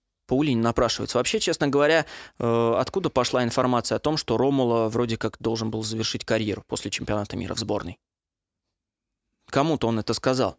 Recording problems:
high frequencies cut off; noticeable; nothing above 8 kHz

